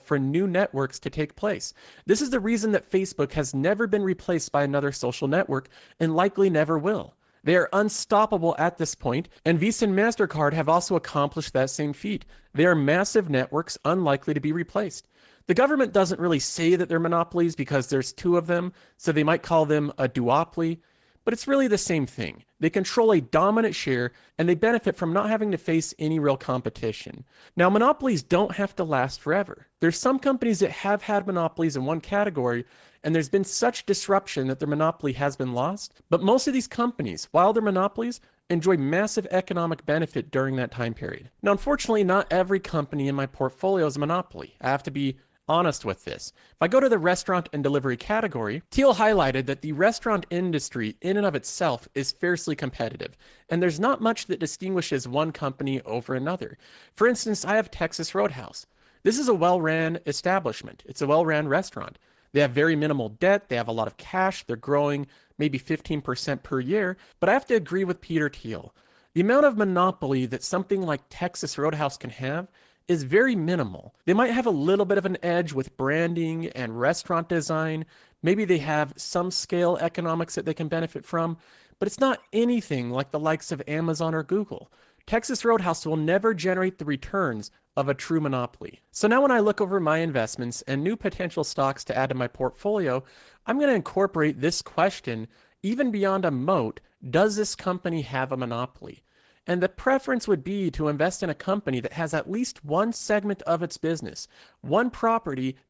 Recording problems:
high frequencies cut off; noticeable; nothing above 7.5 kHz
garbled, watery; slightly

